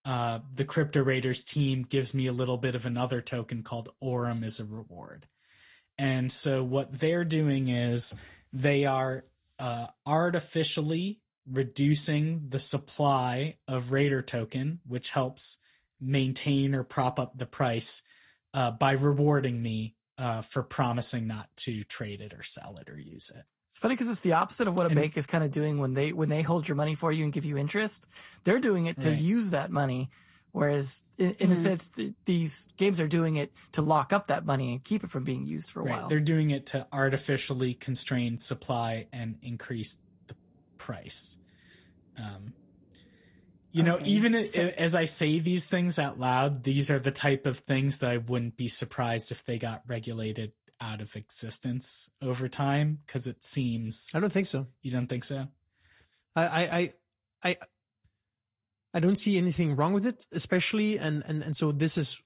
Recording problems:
high frequencies cut off; severe; nothing above 4 kHz
garbled, watery; slightly

